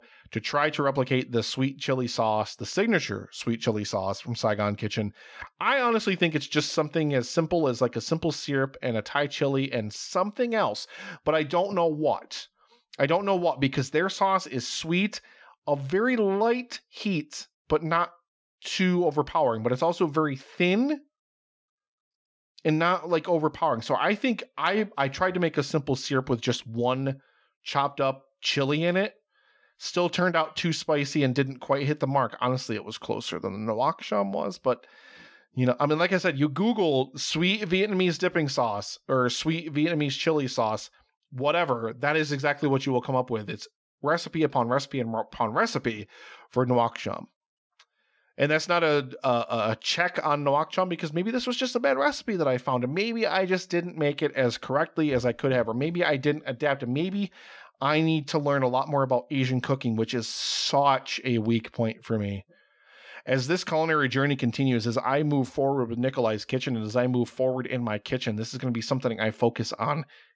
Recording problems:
high frequencies cut off; noticeable; nothing above 8 kHz

